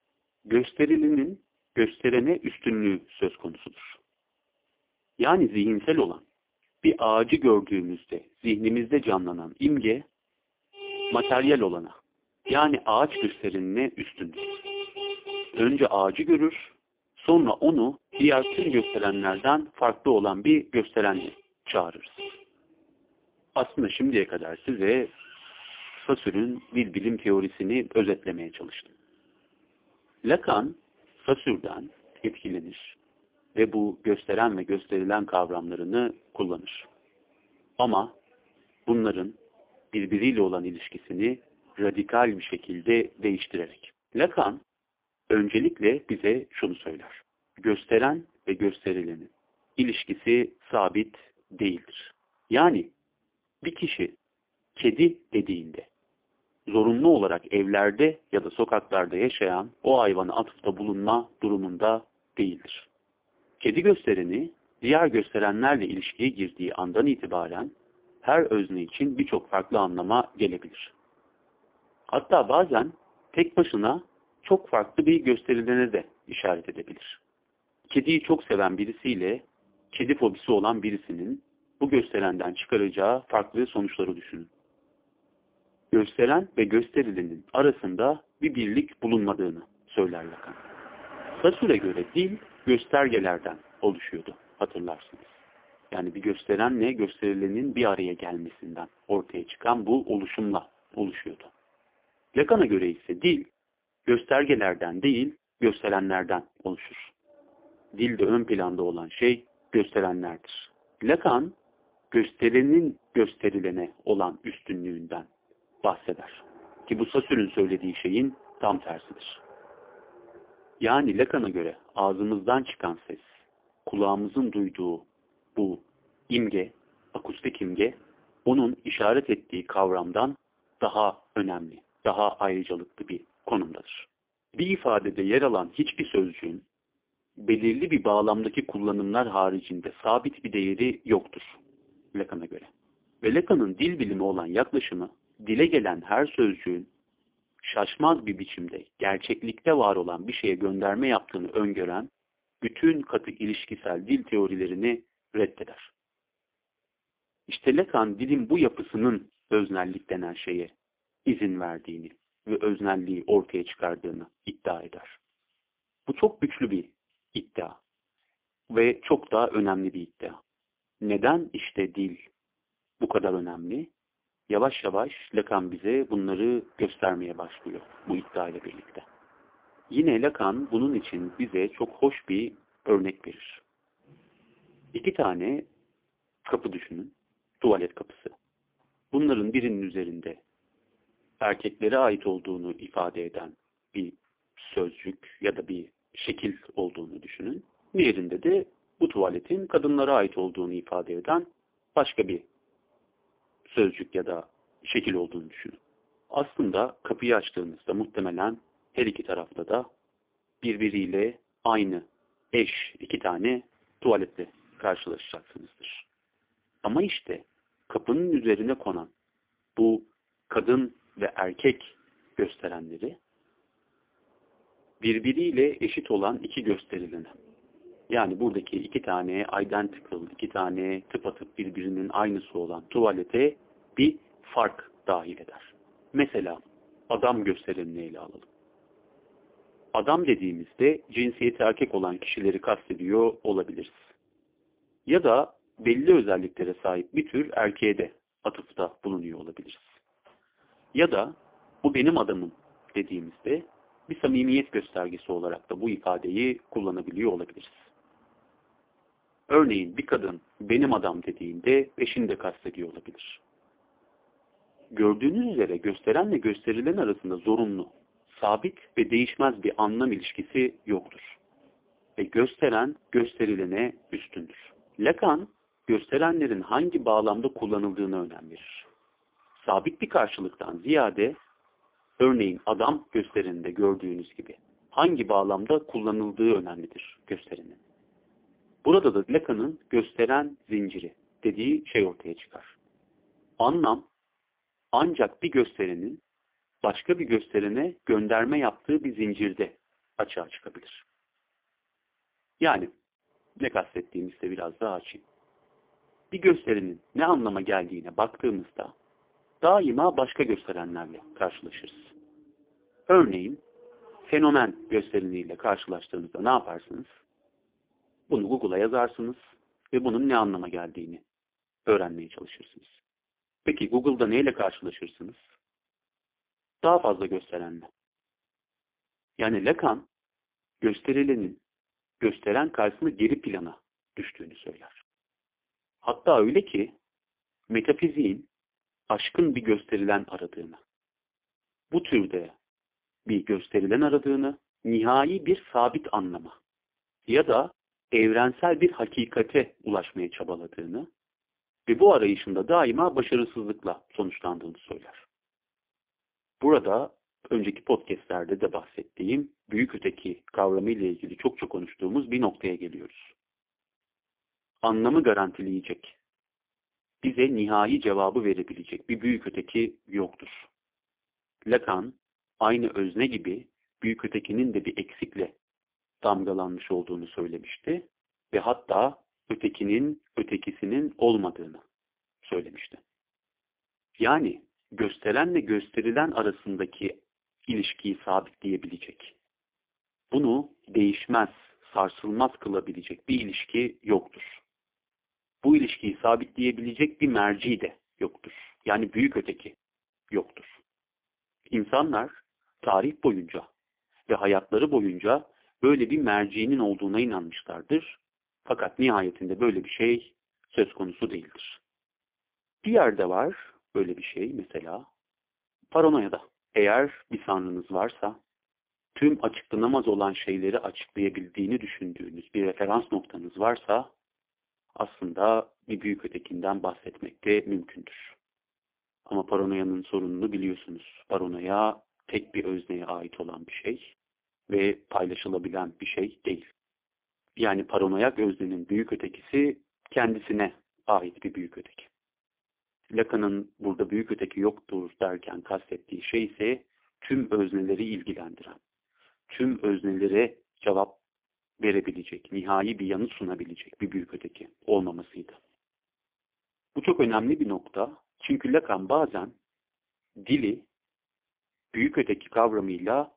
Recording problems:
phone-call audio; poor line; nothing above 3.5 kHz
traffic noise; noticeable; until 5:20; 15 dB below the speech

